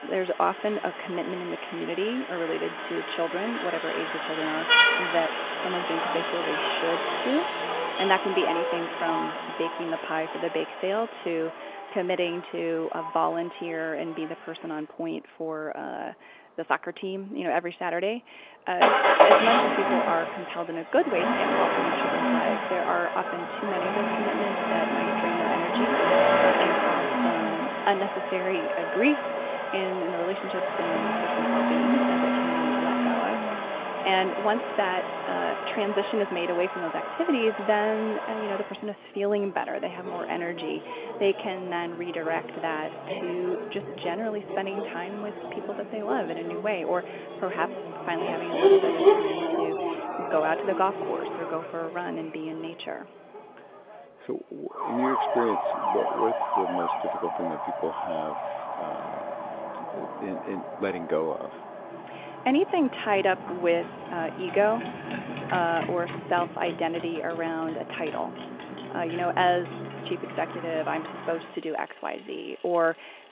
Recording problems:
phone-call audio
traffic noise; very loud; throughout; 2 dB above the speech

